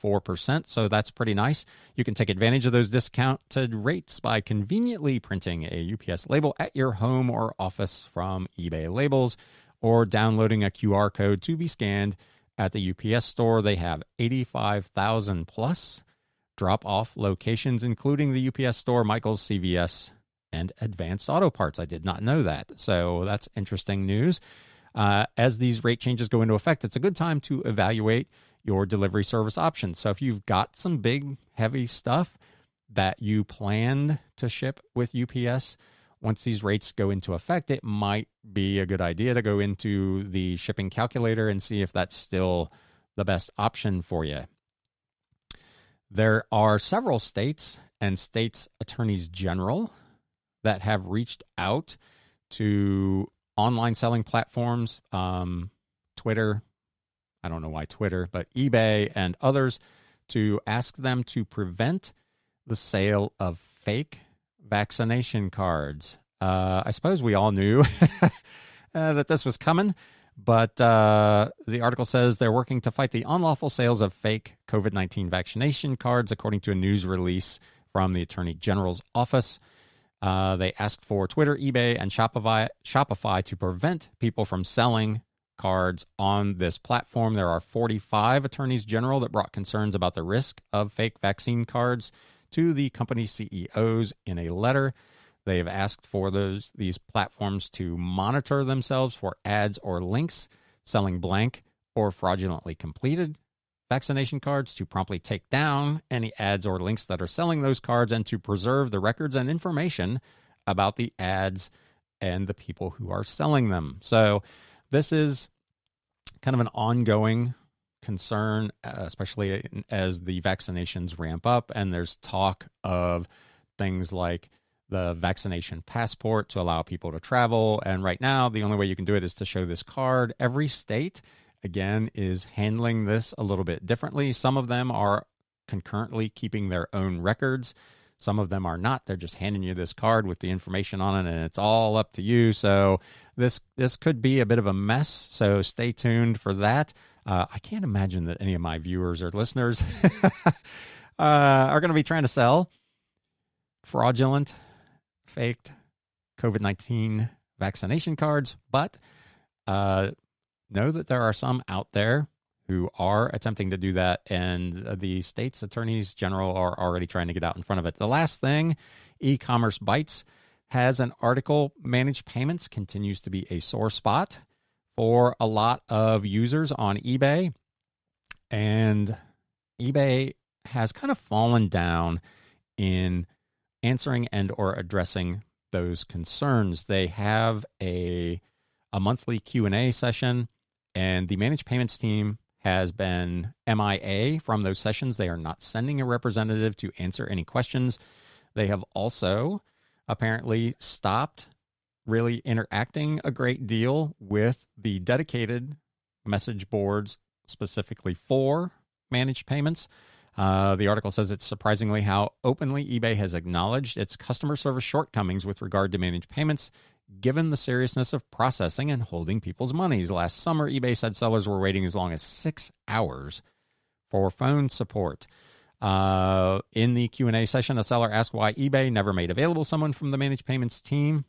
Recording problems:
high frequencies cut off; severe; nothing above 4 kHz

